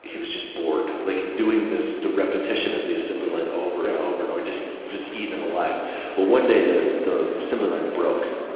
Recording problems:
phone-call audio; poor line
room echo; noticeable; dies away in 1.9 s
off-mic speech; somewhat distant
chatter from many people; noticeable; throughout; 15 dB below the speech

